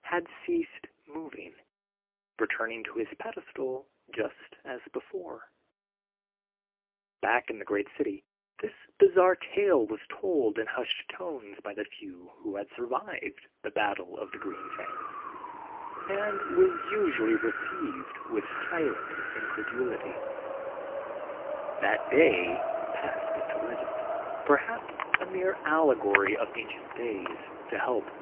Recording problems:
phone-call audio; poor line; nothing above 3 kHz
wind in the background; loud; from 14 s on; 4 dB below the speech

